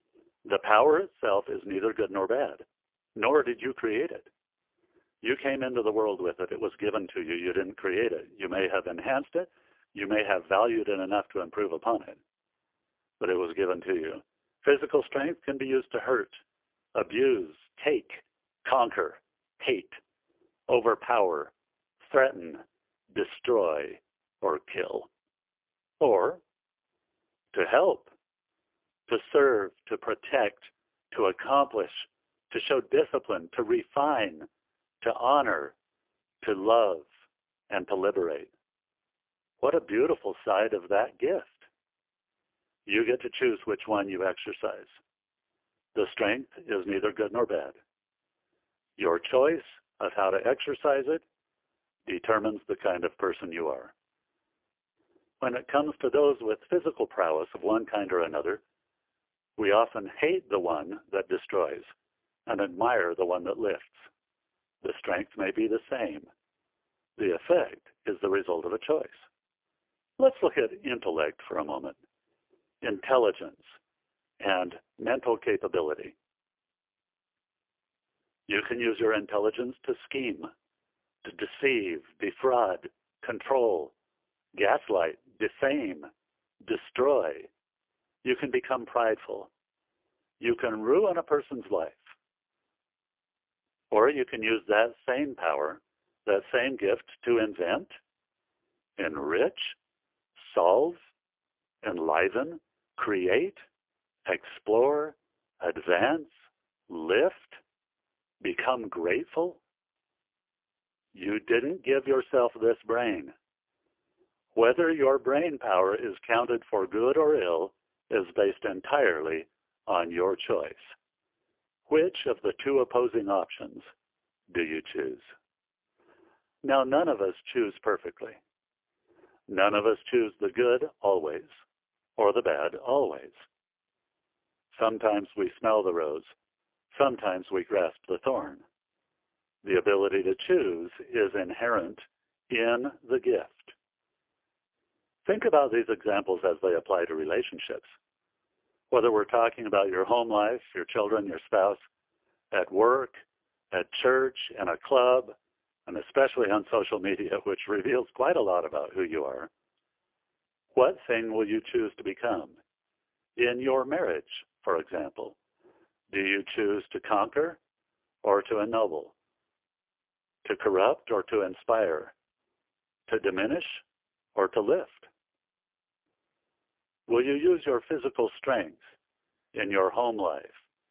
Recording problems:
phone-call audio; poor line; nothing above 3 kHz

